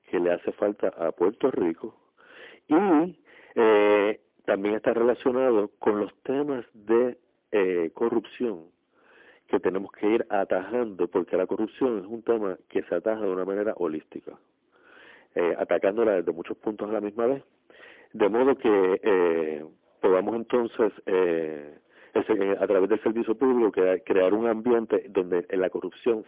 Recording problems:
phone-call audio; poor line; nothing above 3.5 kHz
distortion; heavy; 10% of the sound clipped

